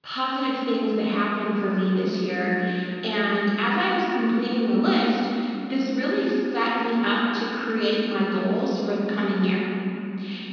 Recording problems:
room echo; strong; dies away in 3 s
off-mic speech; far
high frequencies cut off; noticeable; nothing above 5.5 kHz

